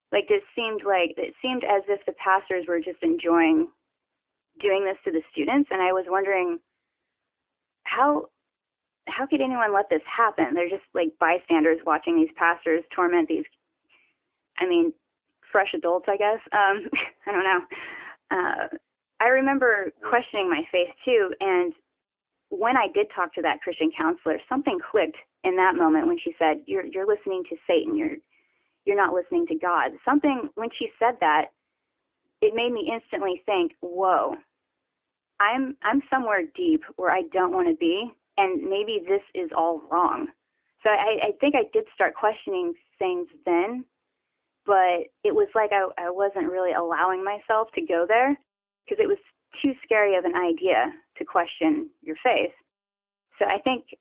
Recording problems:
phone-call audio; nothing above 3 kHz

